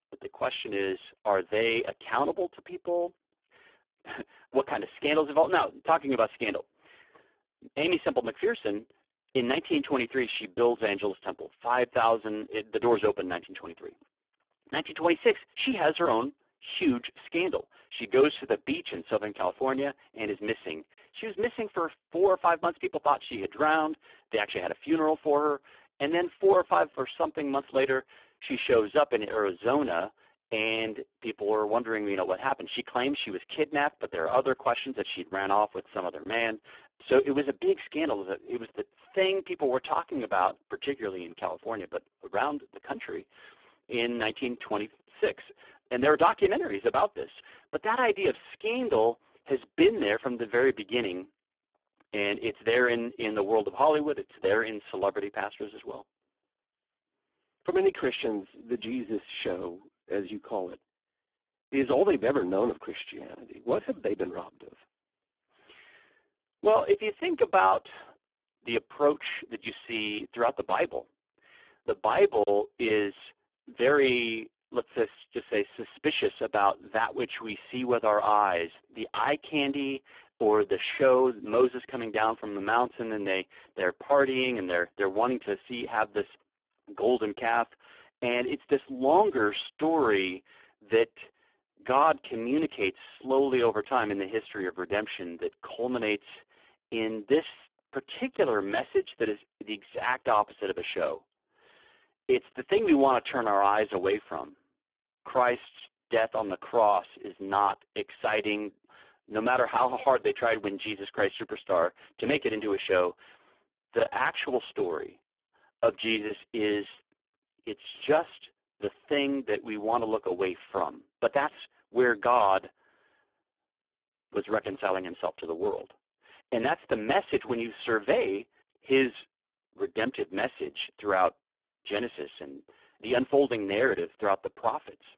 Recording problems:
phone-call audio; poor line

